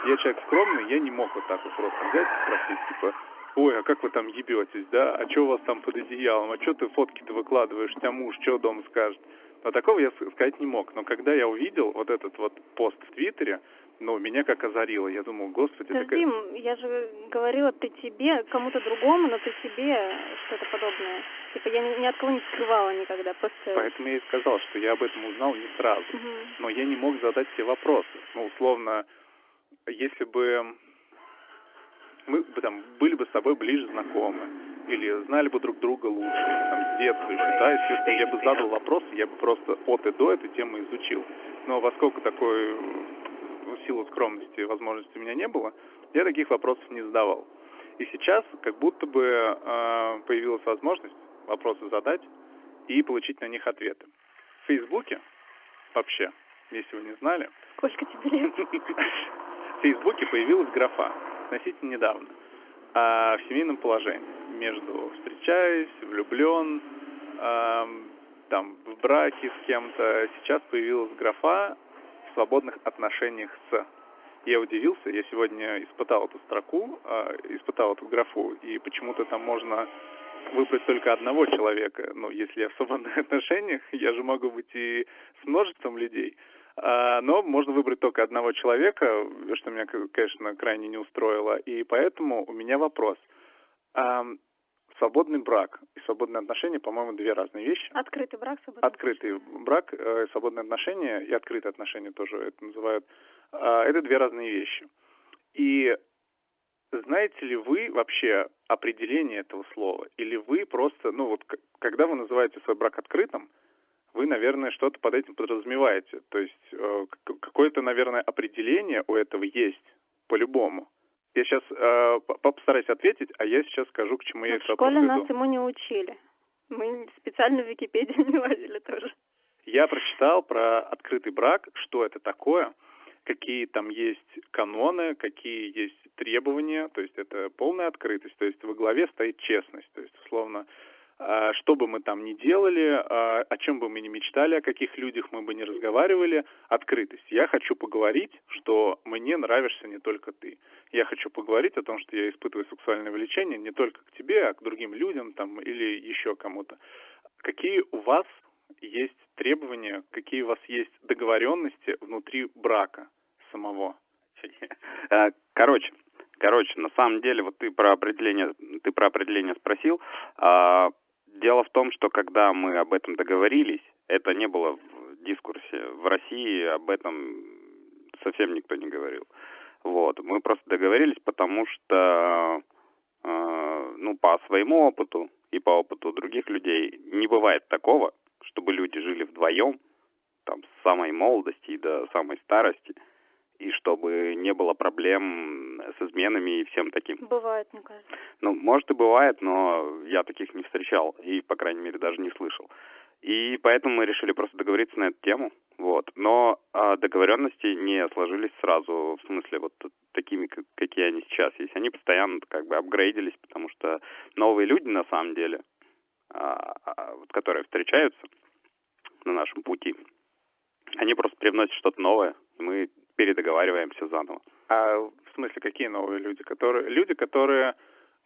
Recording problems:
phone-call audio; nothing above 3.5 kHz
traffic noise; loud; until 1:22; 9 dB below the speech

